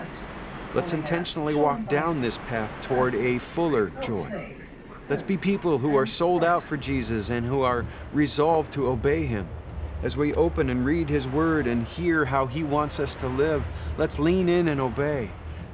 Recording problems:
high frequencies cut off; severe; nothing above 4 kHz
train or aircraft noise; noticeable; throughout; 10 dB below the speech

